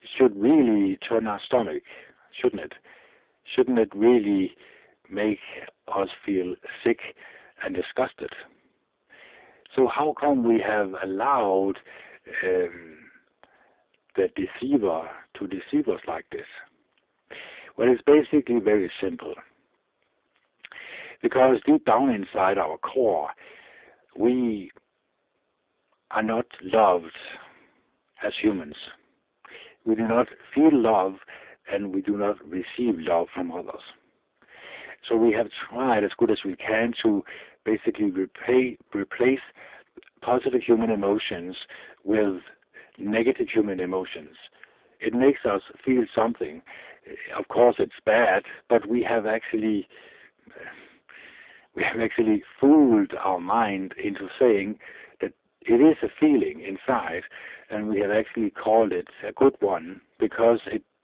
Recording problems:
phone-call audio; poor line
distortion; slight; 3% of the sound clipped

